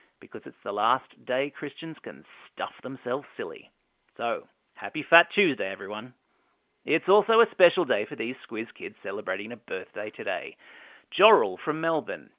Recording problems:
phone-call audio; nothing above 3 kHz

